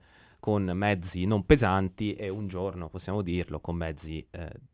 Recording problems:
high frequencies cut off; severe; nothing above 4 kHz

